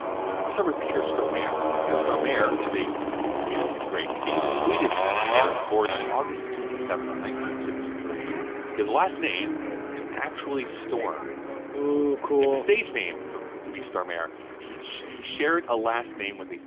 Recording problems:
phone-call audio; nothing above 3.5 kHz
traffic noise; loud; throughout; 1 dB below the speech

